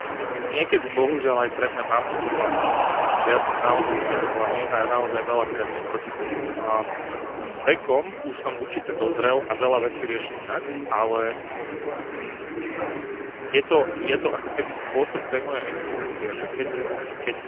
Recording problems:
phone-call audio; poor line; nothing above 3 kHz
chatter from many people; loud; throughout; 4 dB below the speech

